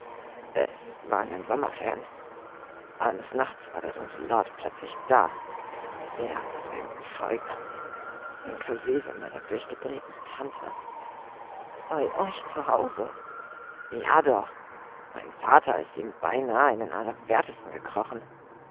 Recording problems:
phone-call audio; poor line
traffic noise; noticeable; throughout; 15 dB below the speech

